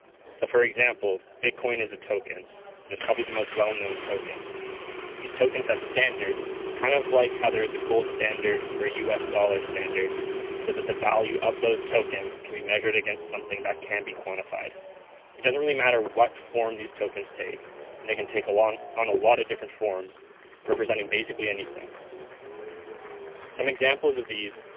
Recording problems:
phone-call audio; poor line; nothing above 3 kHz
traffic noise; loud; throughout; 10 dB below the speech
chatter from many people; faint; throughout; 25 dB below the speech

